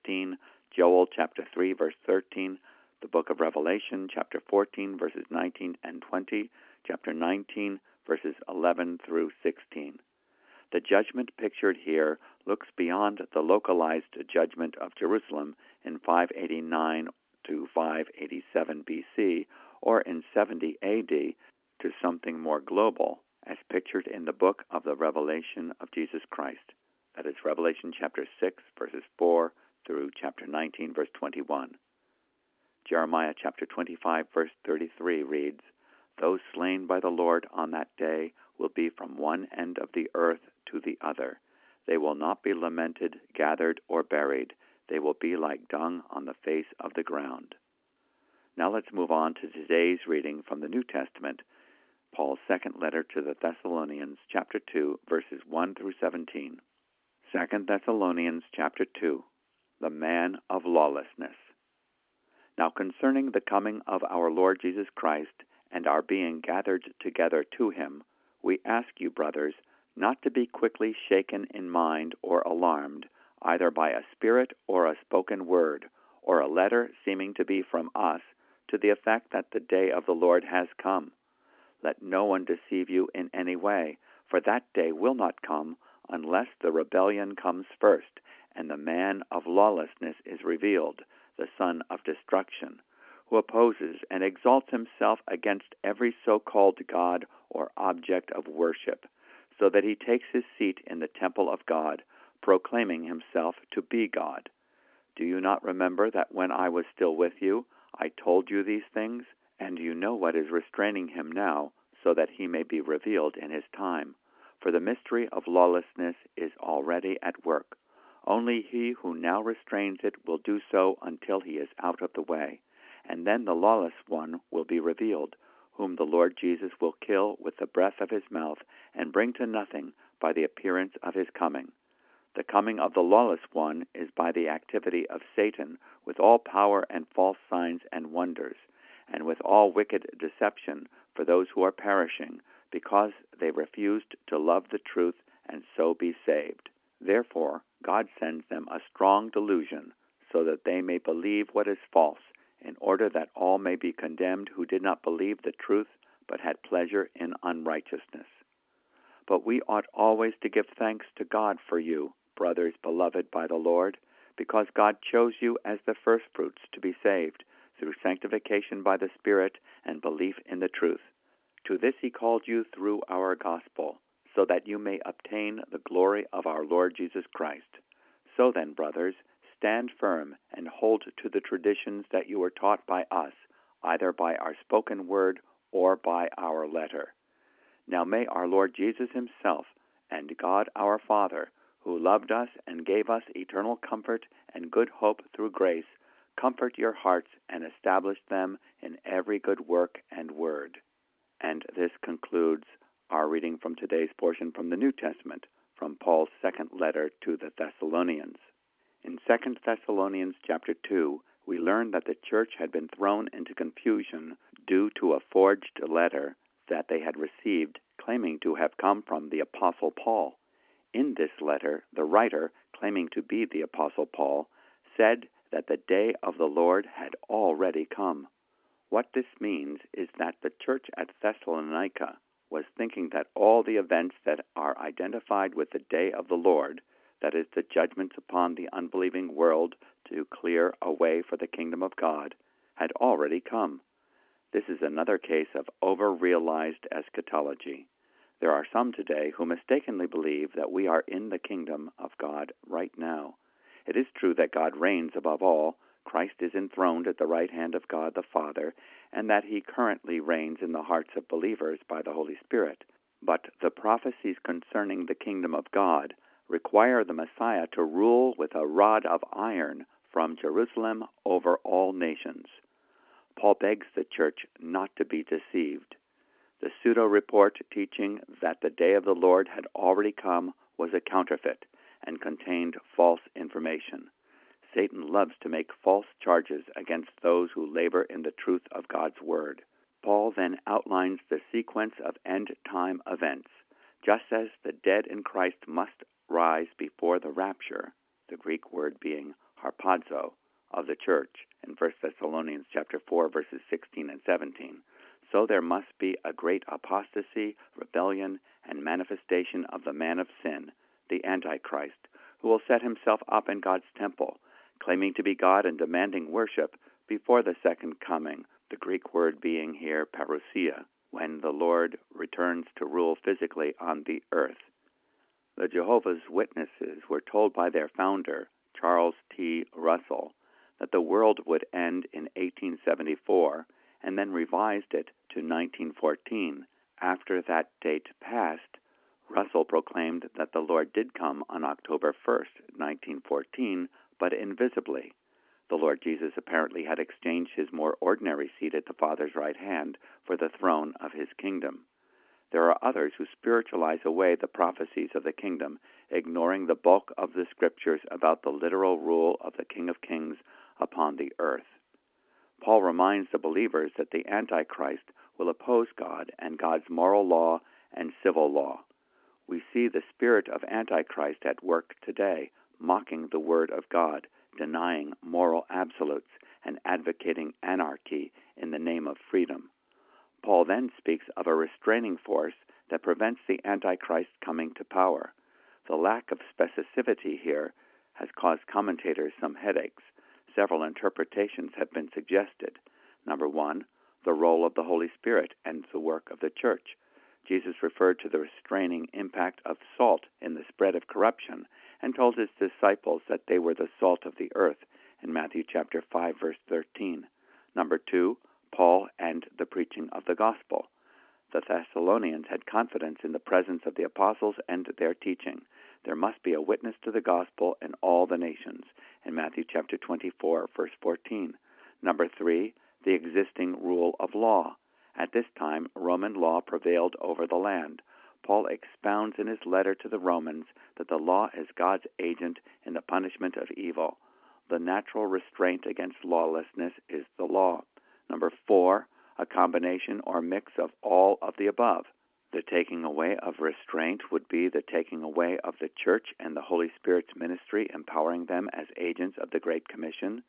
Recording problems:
phone-call audio

